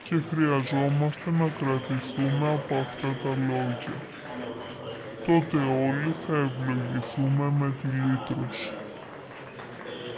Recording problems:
high frequencies cut off; severe; nothing above 4 kHz
wrong speed and pitch; too slow and too low; 0.6 times normal speed
murmuring crowd; noticeable; throughout; 10 dB below the speech

